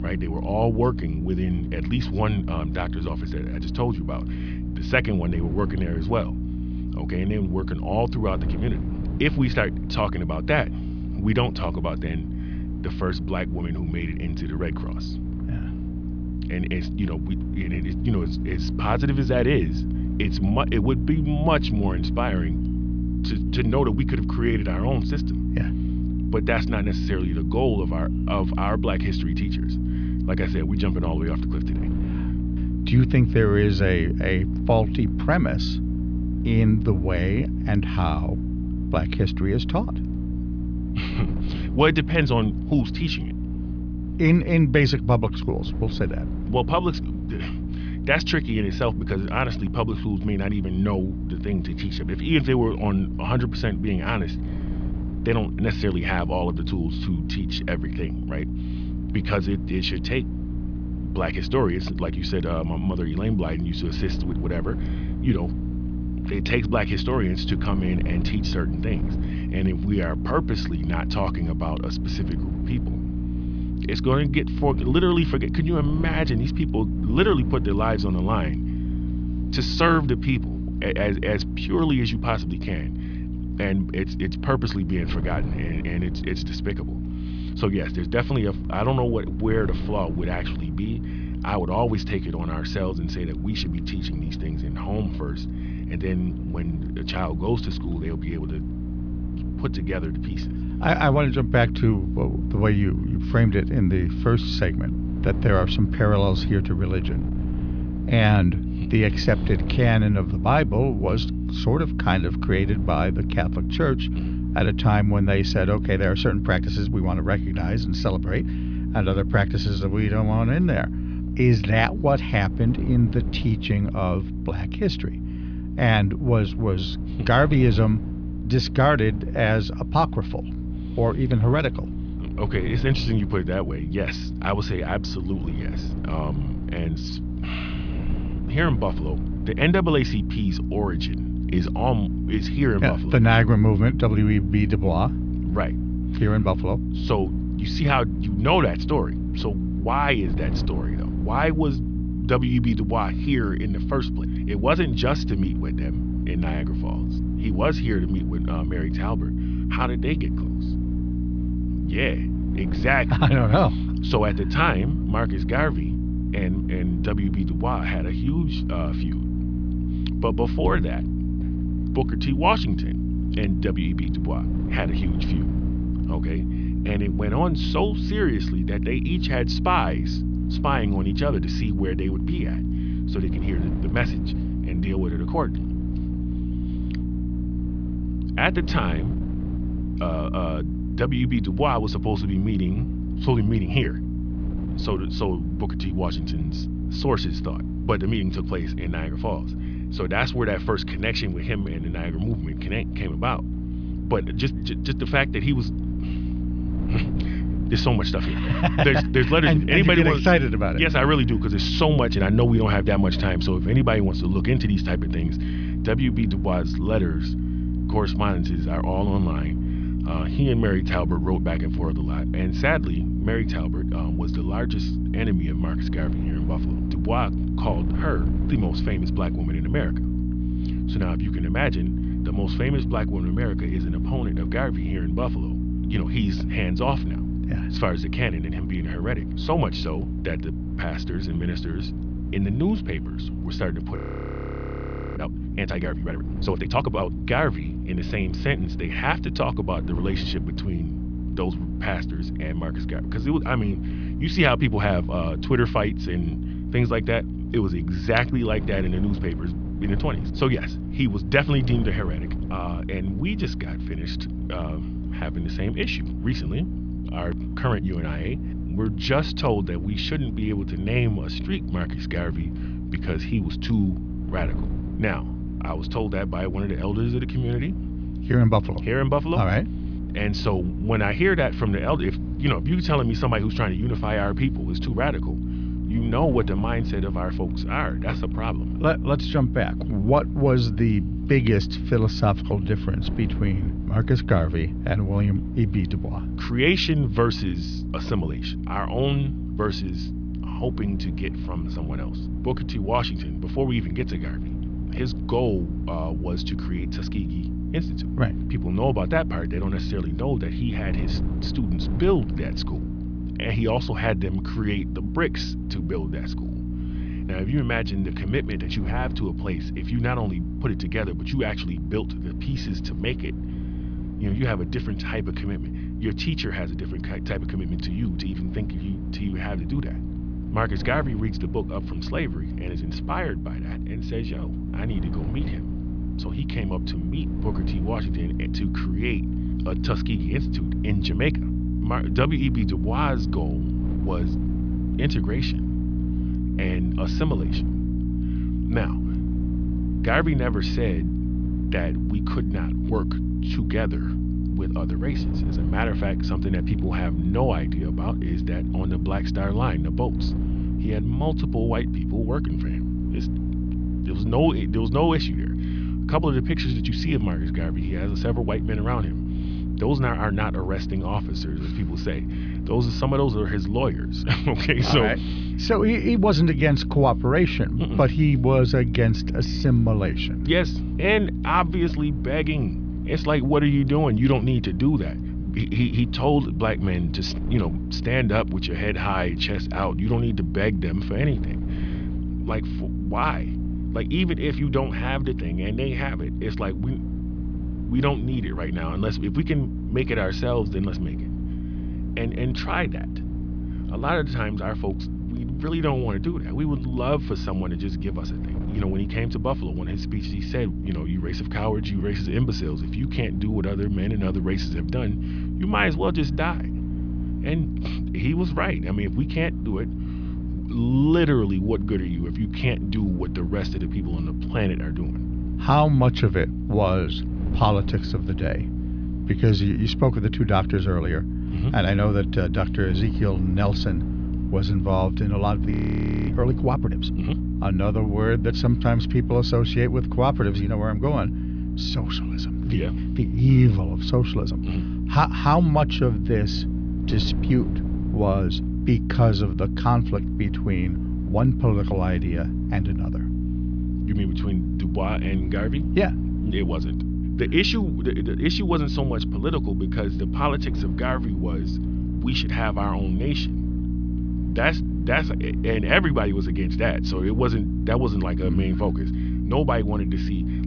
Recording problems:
high frequencies cut off; noticeable; nothing above 5.5 kHz
electrical hum; loud; throughout; 60 Hz, 10 dB below the speech
wind noise on the microphone; occasional gusts; 20 dB below the speech
audio freezing; at 4:04 for 1 s and at 7:16 for 0.5 s

